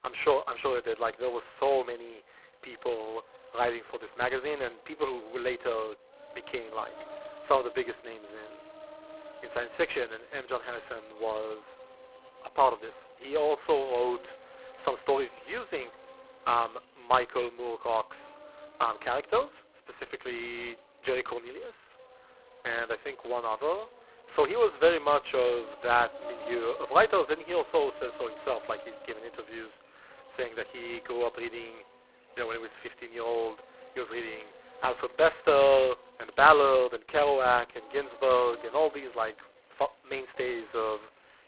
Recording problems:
phone-call audio; poor line; nothing above 4 kHz
animal sounds; faint; throughout; 20 dB below the speech

